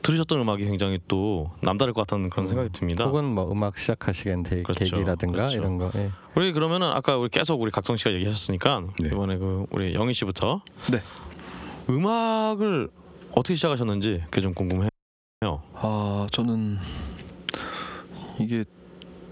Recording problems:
high frequencies cut off; severe; nothing above 4 kHz
squashed, flat; heavily
audio cutting out; at 15 s for 0.5 s

